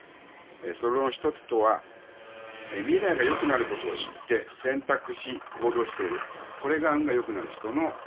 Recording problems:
phone-call audio; poor line; nothing above 3.5 kHz
traffic noise; noticeable; throughout; 10 dB below the speech

